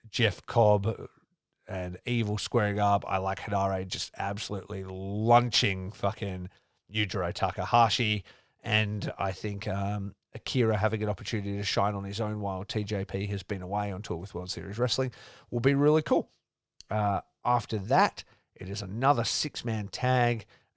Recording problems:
high frequencies cut off; noticeable; nothing above 8 kHz

